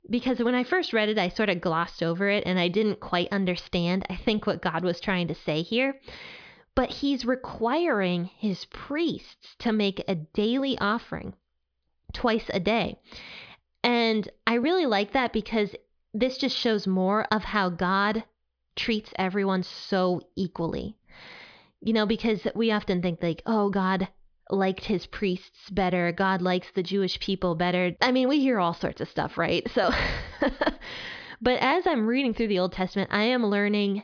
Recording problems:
high frequencies cut off; noticeable; nothing above 5.5 kHz

